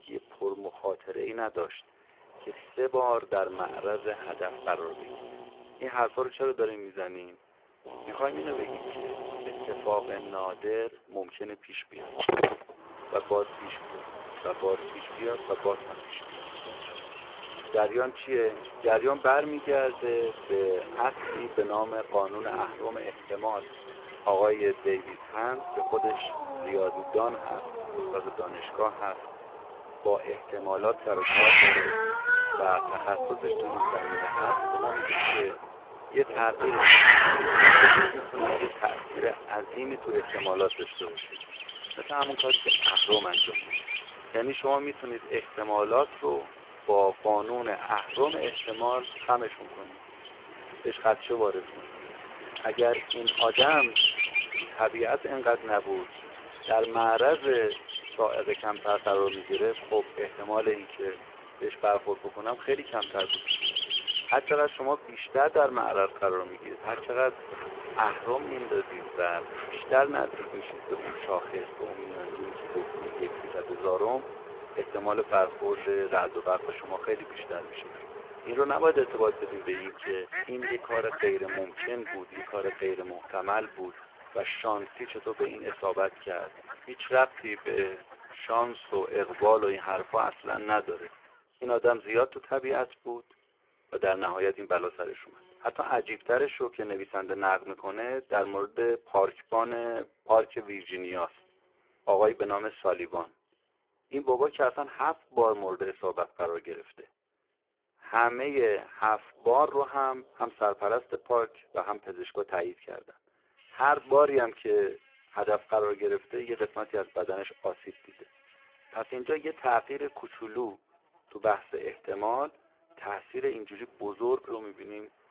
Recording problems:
phone-call audio; poor line
animal sounds; very loud; throughout; 3 dB above the speech

